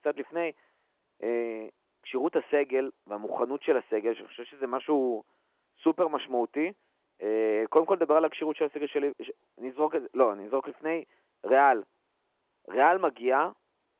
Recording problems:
phone-call audio

